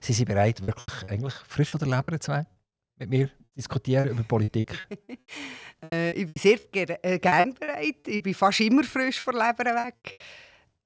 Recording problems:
high frequencies cut off; noticeable; nothing above 8 kHz
choppy; very; from 0.5 to 2 s, from 4 to 6.5 s and from 7.5 to 10 s; 13% of the speech affected

